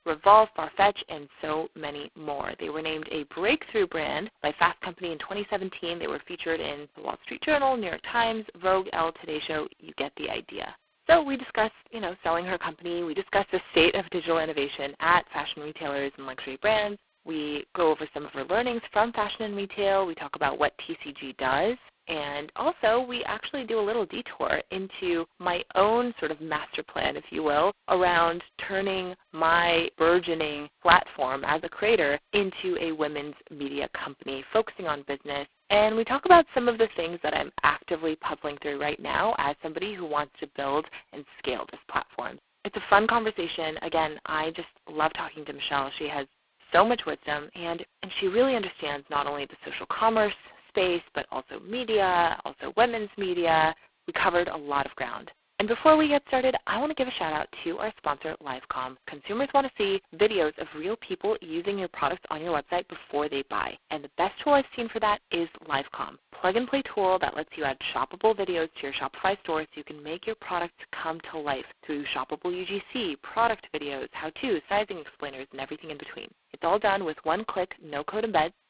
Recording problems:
phone-call audio; poor line; nothing above 4 kHz

